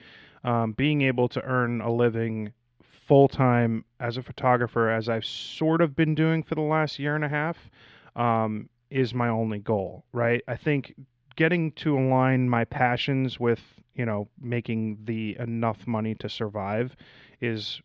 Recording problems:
muffled; very slightly; fading above 3.5 kHz
high frequencies cut off; slight; nothing above 8 kHz

